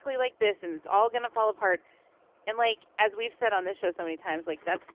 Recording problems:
phone-call audio; poor line; nothing above 3 kHz
traffic noise; faint; throughout; 30 dB below the speech

